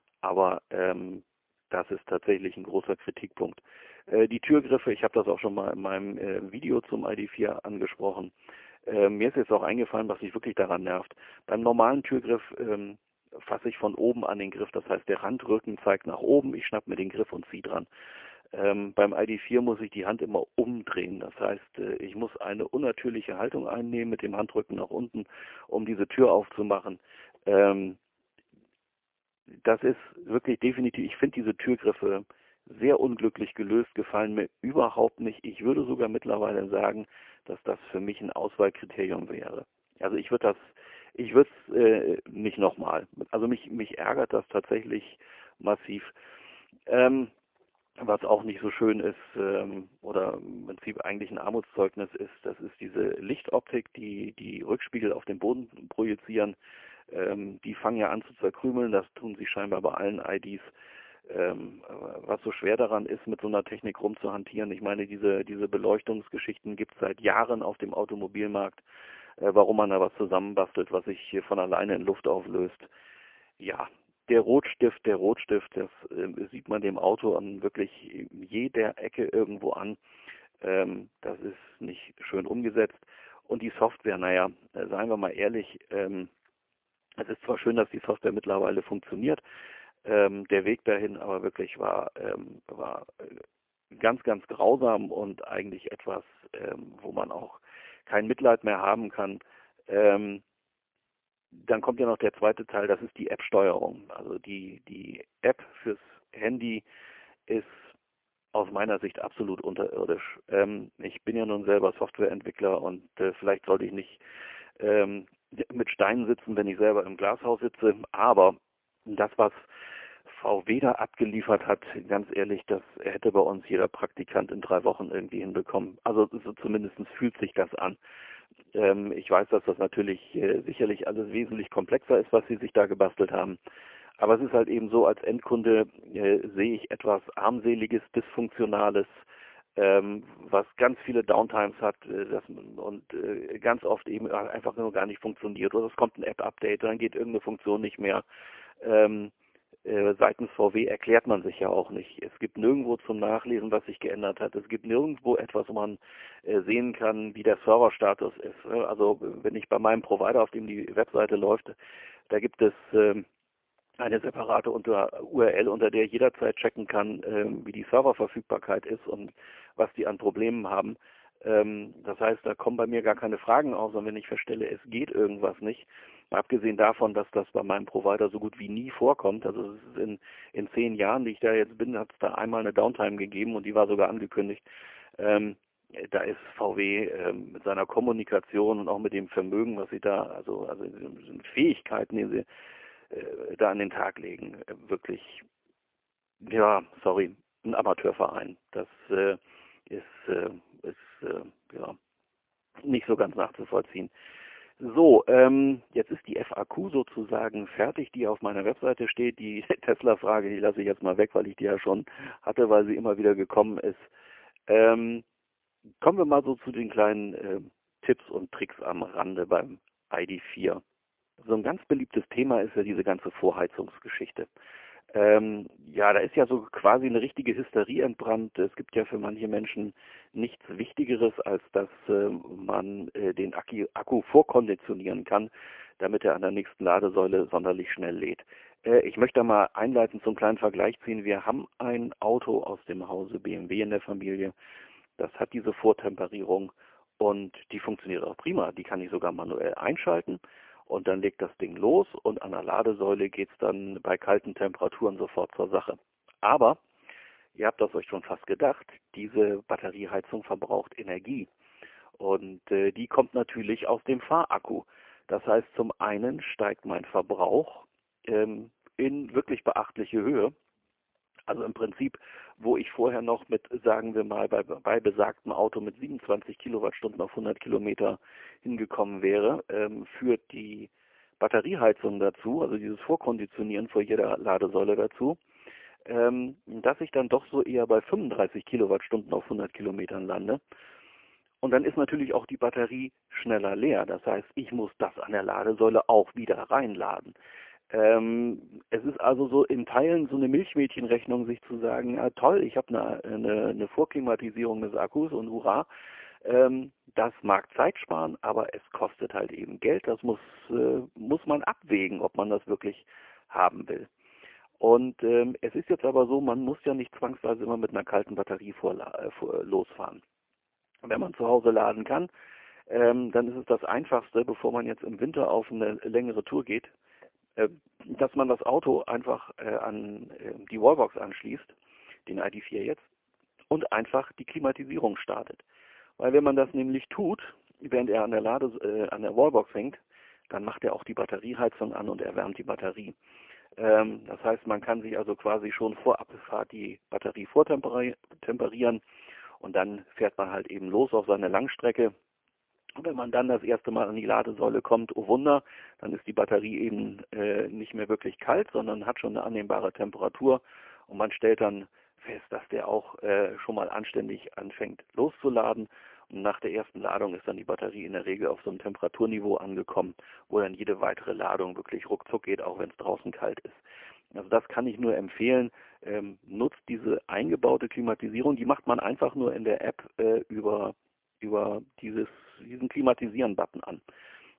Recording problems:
phone-call audio; poor line

